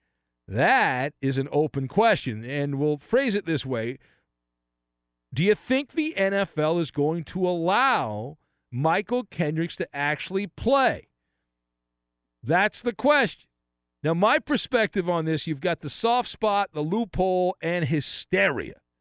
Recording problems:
high frequencies cut off; severe; nothing above 4 kHz

